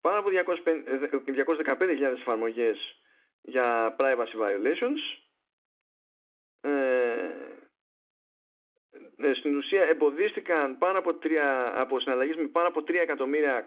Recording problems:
phone-call audio; nothing above 3.5 kHz

